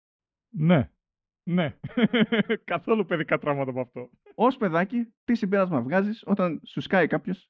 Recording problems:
muffled; very; fading above 3 kHz
high frequencies cut off; slight; nothing above 8 kHz

